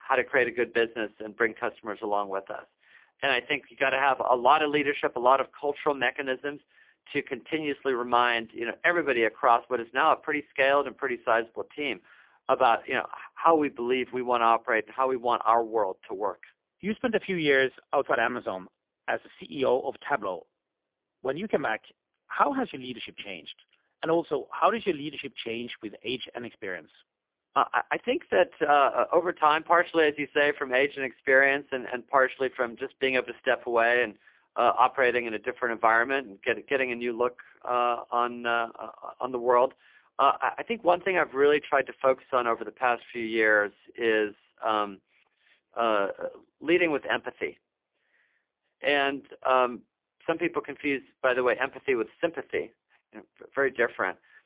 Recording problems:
phone-call audio; poor line; nothing above 3.5 kHz

